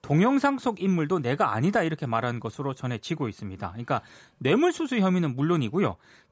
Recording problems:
high frequencies cut off; noticeable; nothing above 8 kHz

